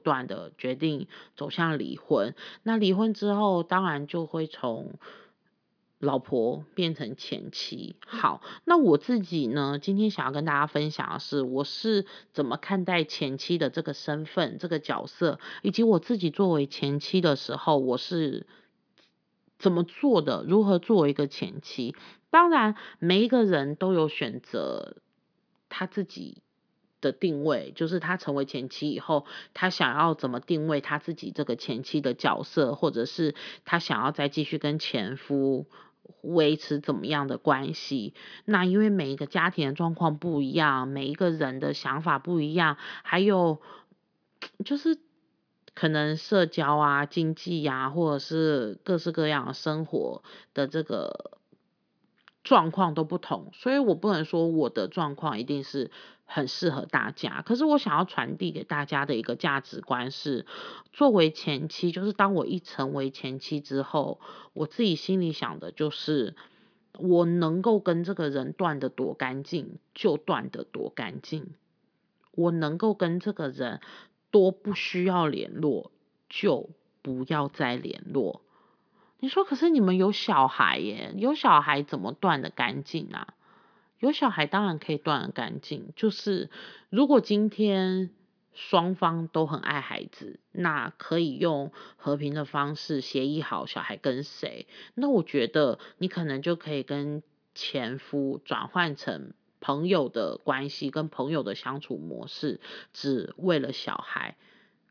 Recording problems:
high frequencies cut off; noticeable; nothing above 5.5 kHz

